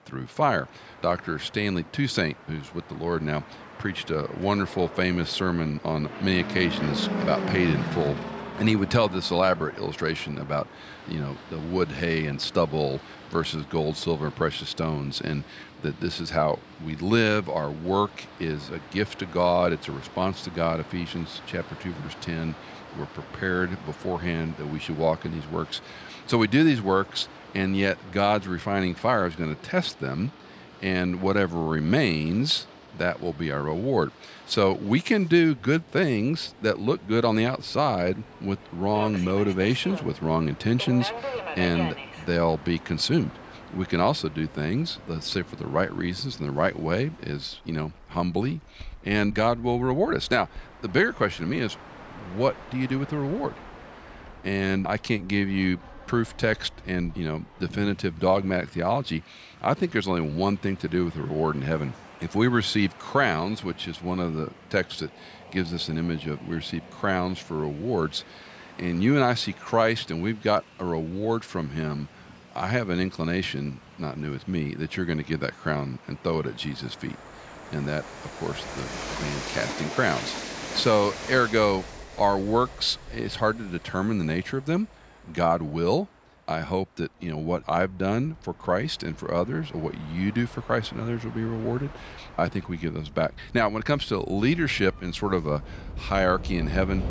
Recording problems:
high frequencies cut off; noticeable; nothing above 8 kHz
train or aircraft noise; noticeable; throughout; 15 dB below the speech

